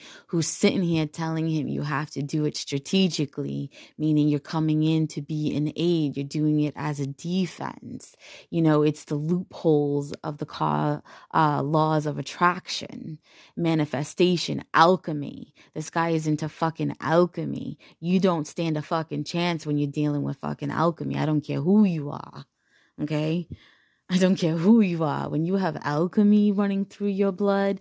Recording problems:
high frequencies cut off; noticeable; nothing above 8 kHz

